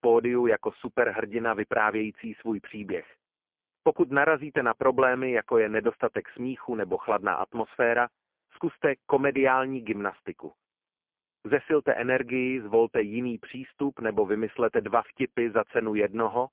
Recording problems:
phone-call audio; poor line

